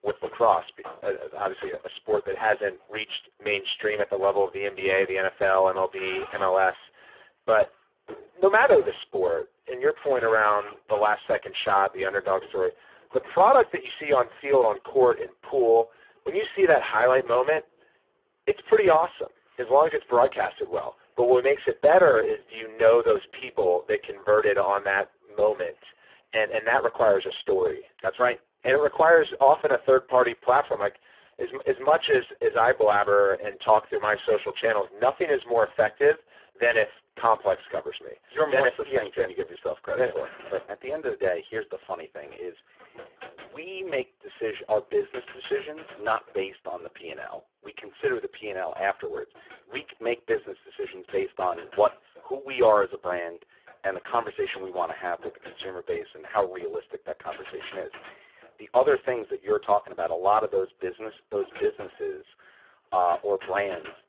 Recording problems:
phone-call audio; poor line
traffic noise; faint; throughout; 20 dB below the speech

